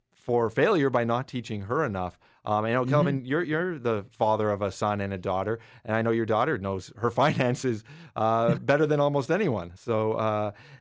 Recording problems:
high frequencies cut off; noticeable; nothing above 8 kHz

